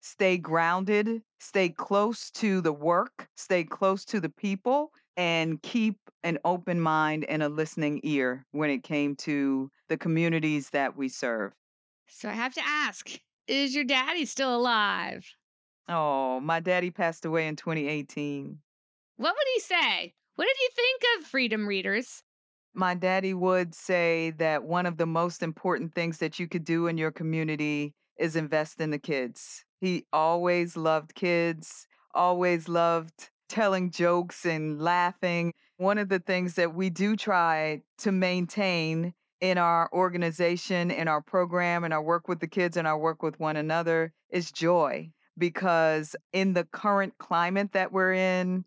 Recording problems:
high frequencies cut off; noticeable; nothing above 8 kHz

